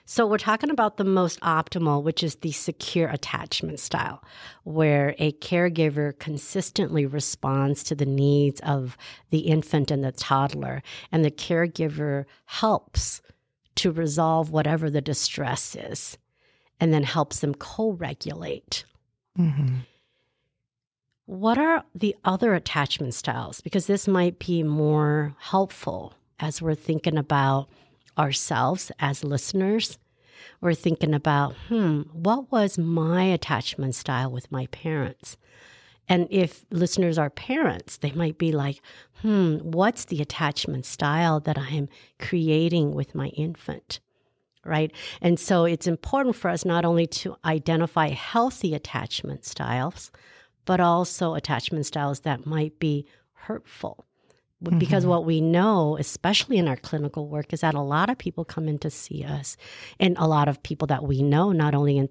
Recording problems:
high frequencies cut off; noticeable; nothing above 8 kHz

